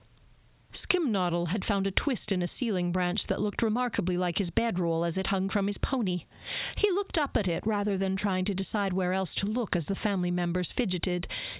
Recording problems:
high frequencies cut off; severe; nothing above 4 kHz
squashed, flat; heavily

